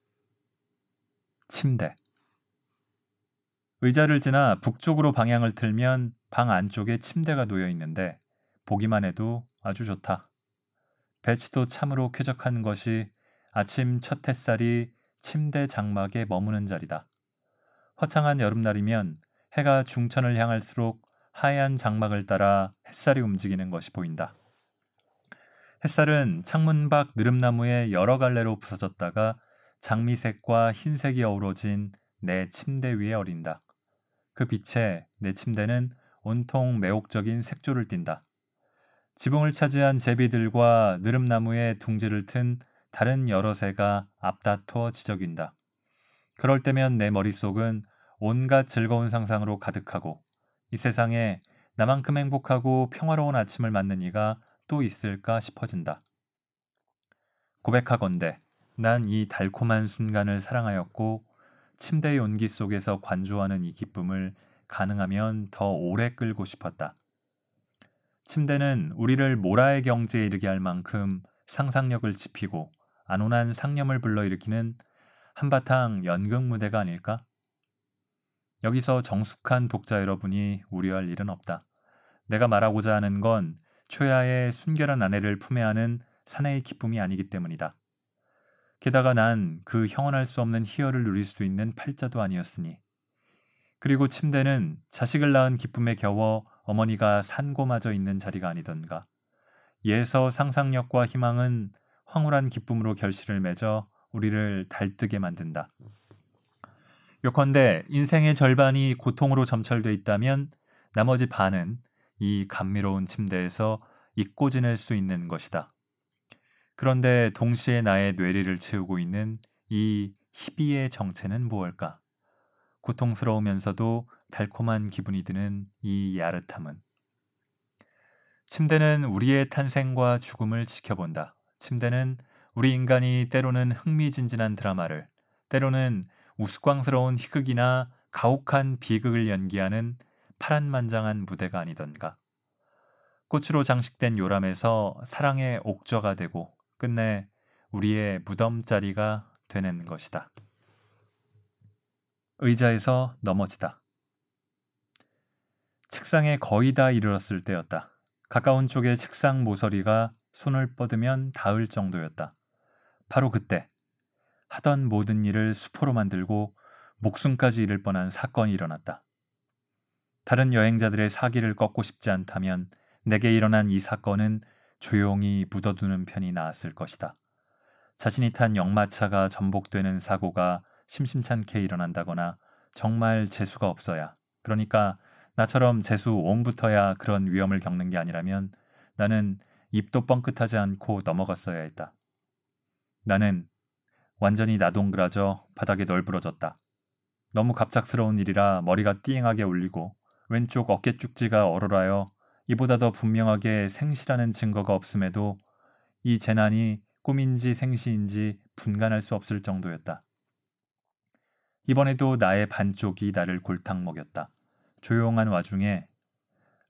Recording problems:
high frequencies cut off; severe; nothing above 4 kHz

